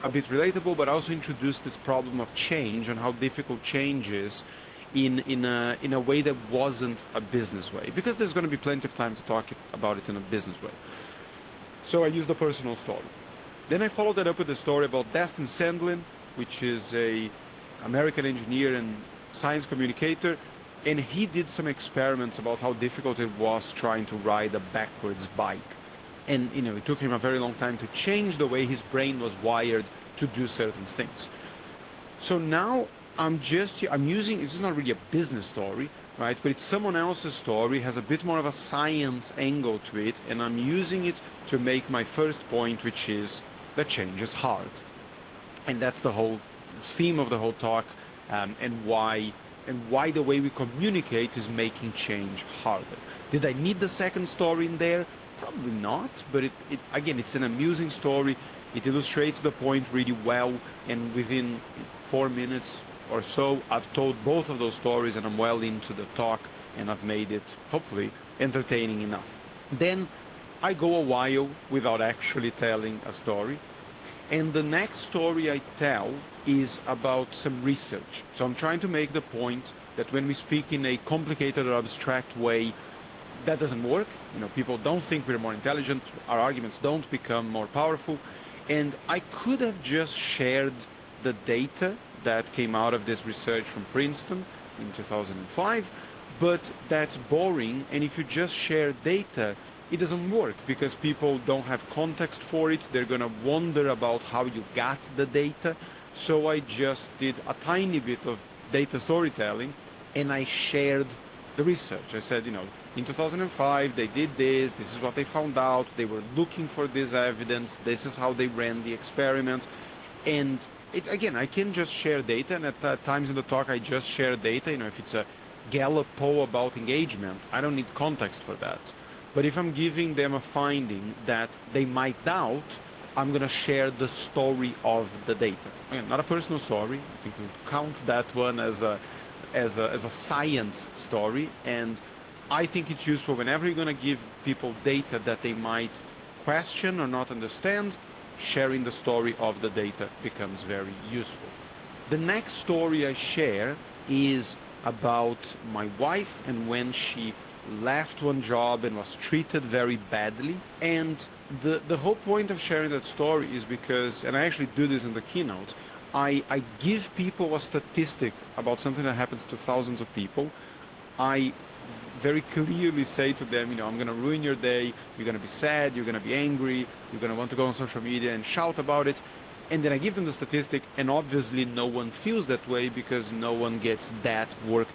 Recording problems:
high frequencies cut off; severe; nothing above 4 kHz
garbled, watery; slightly
hiss; noticeable; throughout; 15 dB below the speech

